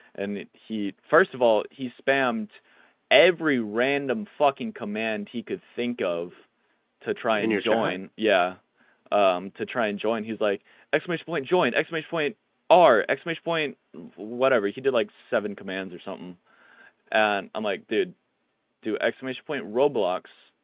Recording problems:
phone-call audio; nothing above 3.5 kHz

